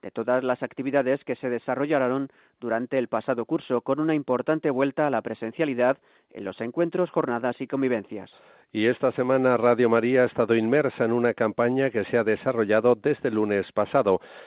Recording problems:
phone-call audio; nothing above 4 kHz

